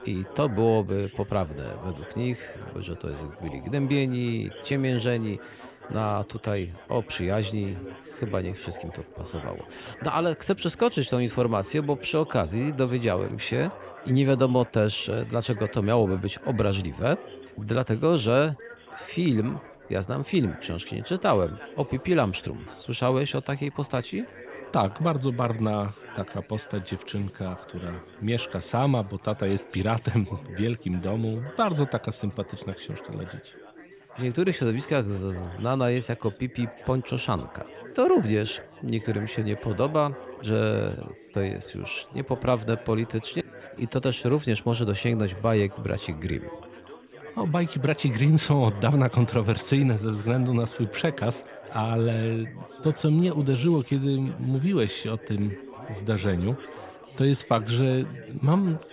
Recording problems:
high frequencies cut off; severe; nothing above 4 kHz
chatter from many people; noticeable; throughout; 15 dB below the speech

